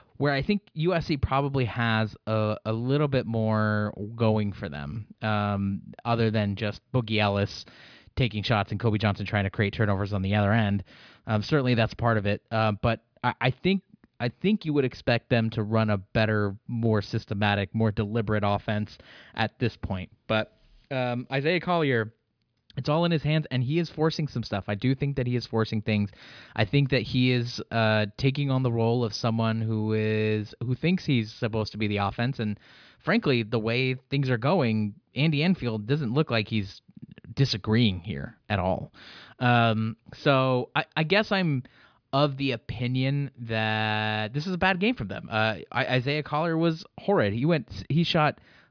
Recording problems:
high frequencies cut off; noticeable; nothing above 5.5 kHz

